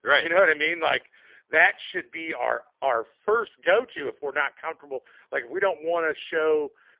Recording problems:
phone-call audio; poor line; nothing above 3.5 kHz

